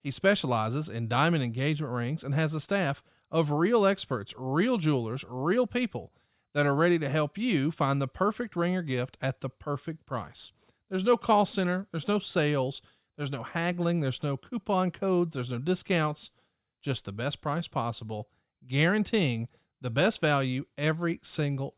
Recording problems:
high frequencies cut off; severe; nothing above 4 kHz

